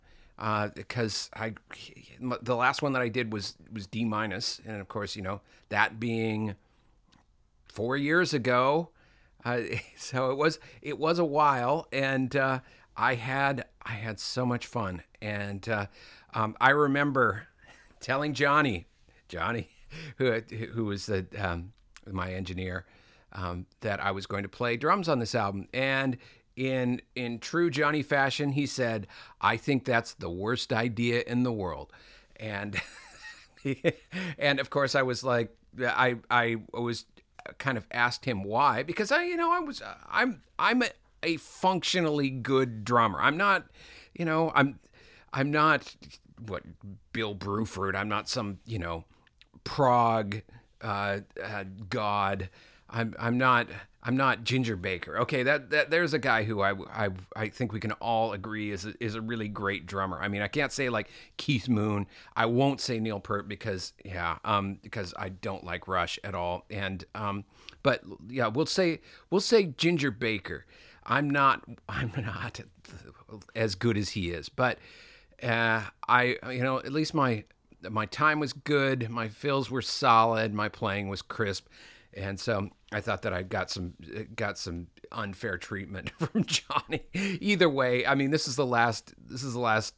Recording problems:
high frequencies cut off; noticeable; nothing above 8 kHz

